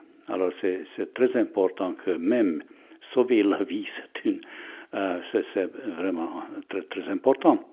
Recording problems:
phone-call audio; nothing above 3.5 kHz

